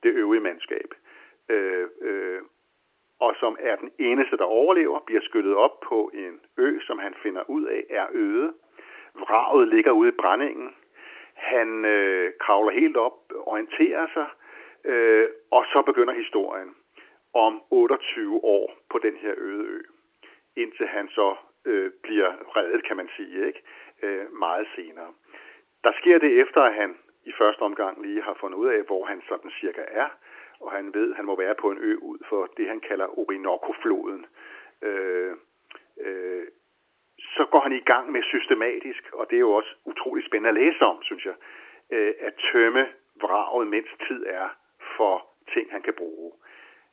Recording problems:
phone-call audio; nothing above 3 kHz

